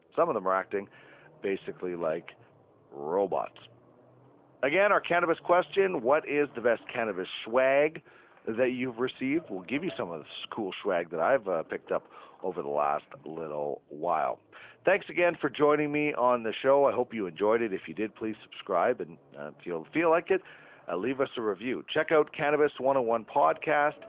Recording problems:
phone-call audio; nothing above 3.5 kHz
traffic noise; faint; throughout; 30 dB below the speech

